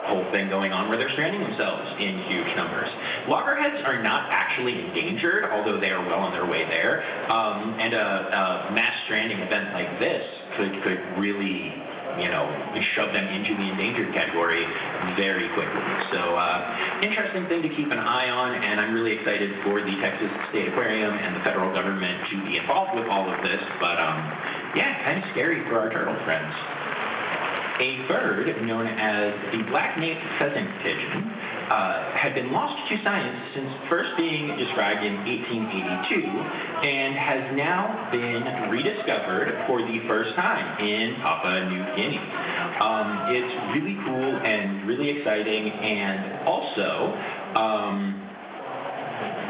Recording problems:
room echo; slight; dies away in 0.8 s
phone-call audio; nothing above 3.5 kHz
off-mic speech; somewhat distant
squashed, flat; somewhat, background pumping
crowd noise; loud; throughout; 10 dB below the speech
voice in the background; noticeable; throughout; 20 dB below the speech

